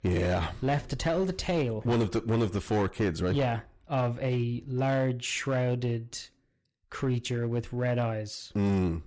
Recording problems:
high frequencies cut off; noticeable; nothing above 8 kHz
distortion; slight; 10% of the sound clipped

